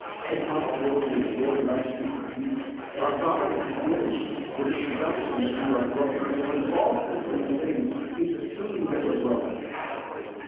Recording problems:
off-mic speech; far
room echo; noticeable; dies away in 1 s
phone-call audio
chatter from many people; loud; throughout; 4 dB below the speech

